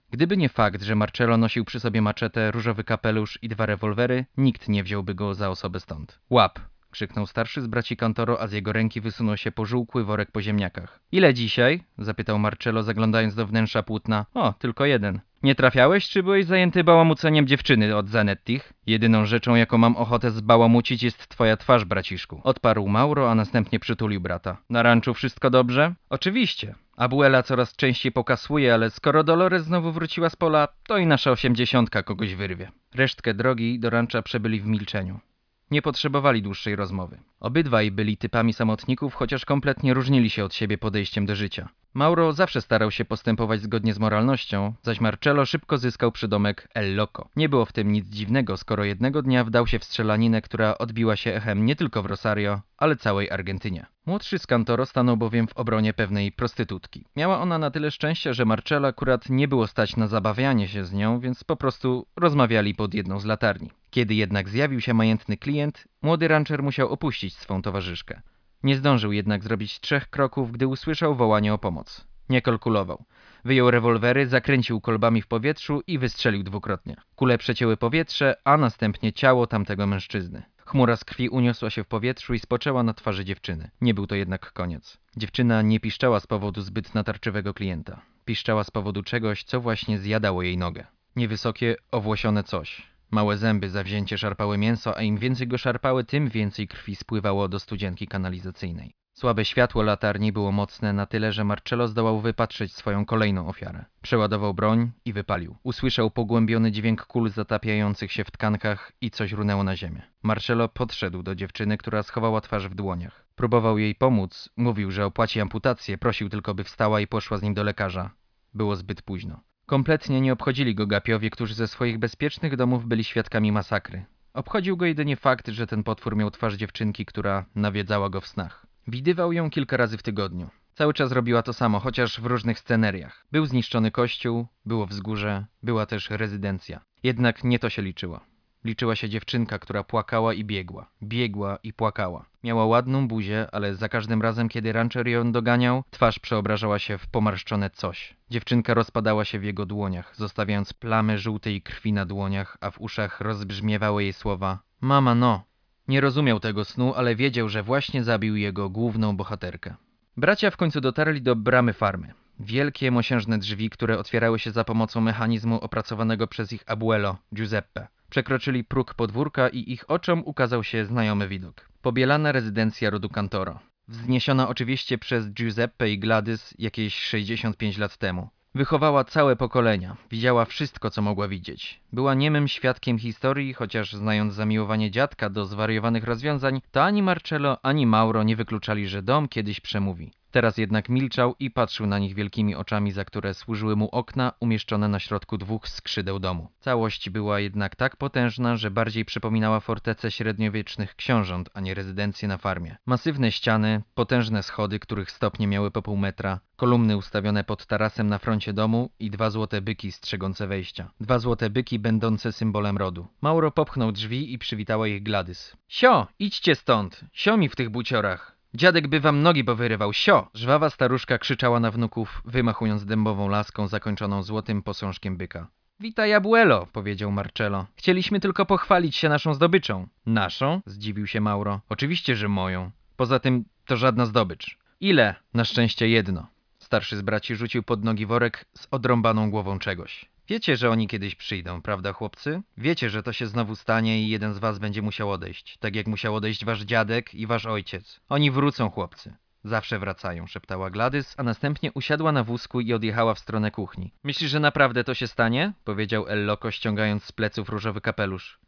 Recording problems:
high frequencies cut off; noticeable; nothing above 5.5 kHz

